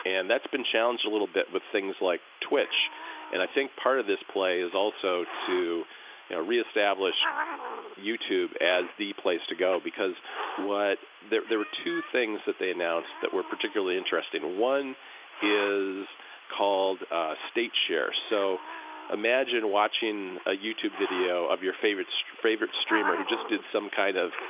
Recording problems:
phone-call audio; nothing above 3.5 kHz
hiss; noticeable; throughout; 10 dB below the speech

